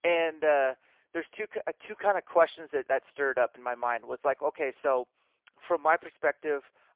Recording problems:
phone-call audio; poor line

